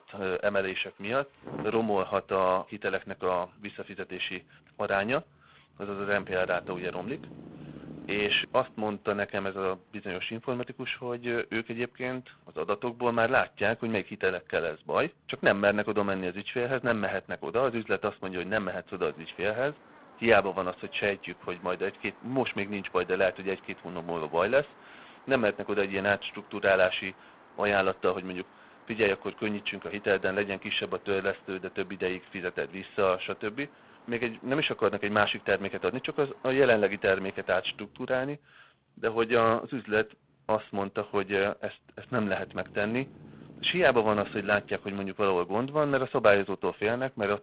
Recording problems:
phone-call audio; poor line; nothing above 3.5 kHz
traffic noise; faint; throughout; 20 dB below the speech

